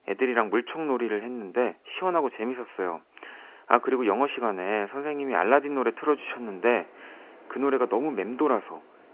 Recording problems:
phone-call audio
wind in the background; faint; throughout; 25 dB below the speech

